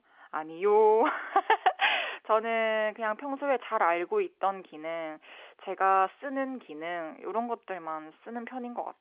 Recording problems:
phone-call audio; nothing above 3.5 kHz

